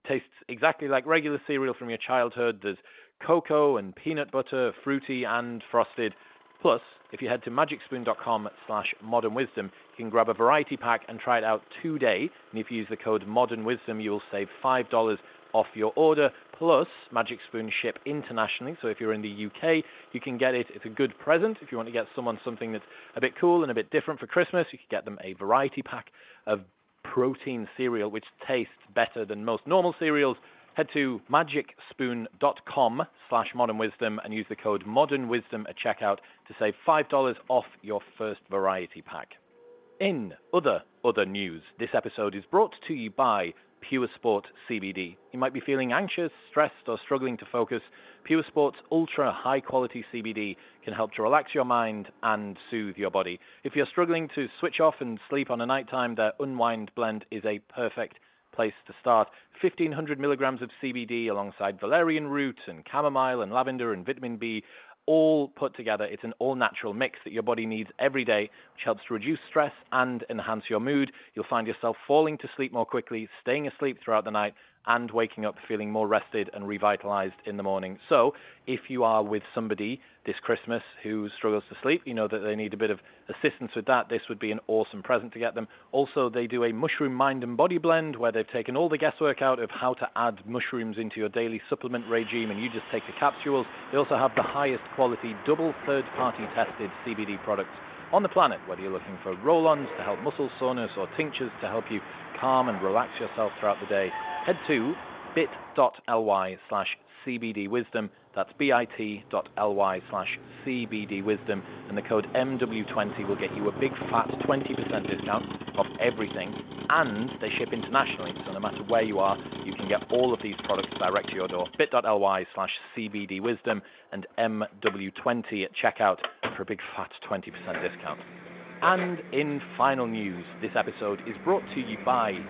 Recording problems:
phone-call audio; nothing above 3.5 kHz
traffic noise; noticeable; throughout; 10 dB below the speech

